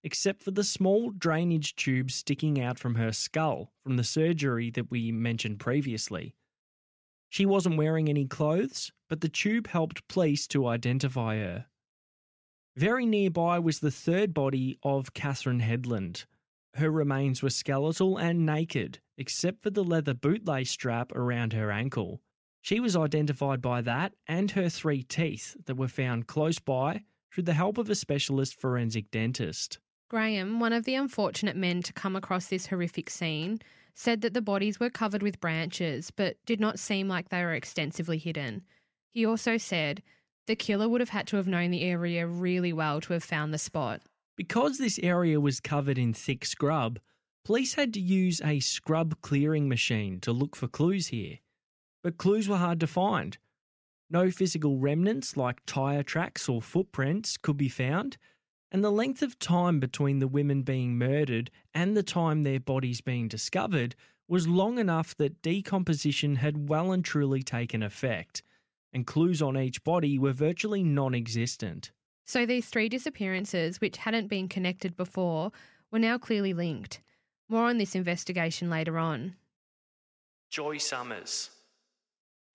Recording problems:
high frequencies cut off; noticeable; nothing above 8 kHz

